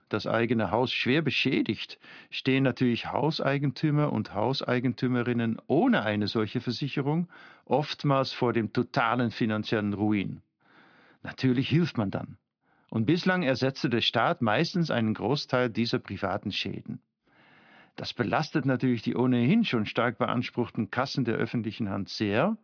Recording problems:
high frequencies cut off; noticeable; nothing above 5.5 kHz

